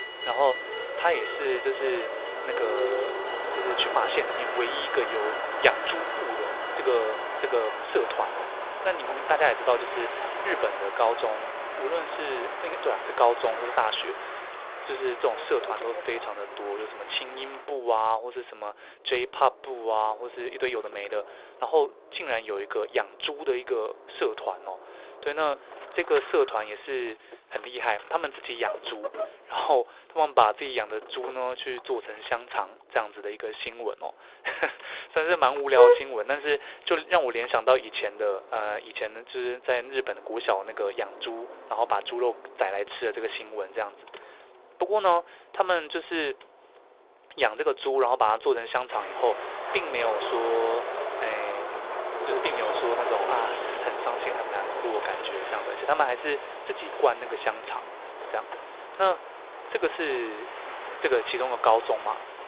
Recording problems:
phone-call audio
traffic noise; loud; throughout; 3 dB below the speech

